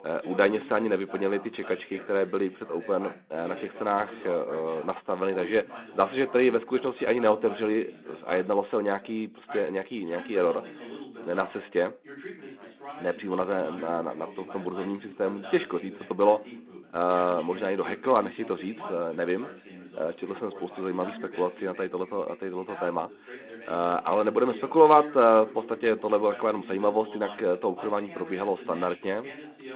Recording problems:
phone-call audio; nothing above 3.5 kHz
background chatter; noticeable; throughout; 2 voices, 15 dB below the speech

